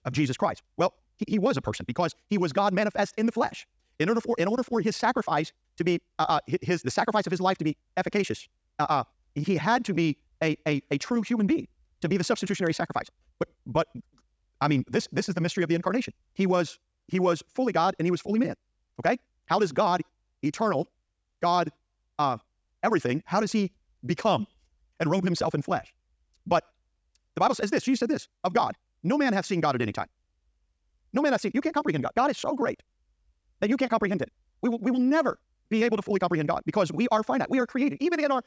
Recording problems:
wrong speed, natural pitch; too fast; 1.6 times normal speed
high frequencies cut off; noticeable; nothing above 8 kHz

